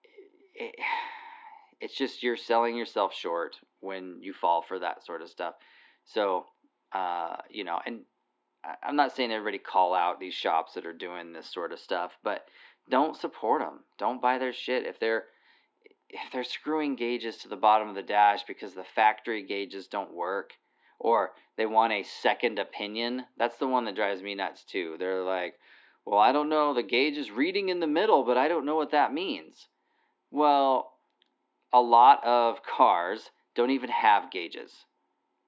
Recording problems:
thin; somewhat; fading below 250 Hz
muffled; very slightly; fading above 4 kHz
high frequencies cut off; slight; nothing above 8 kHz

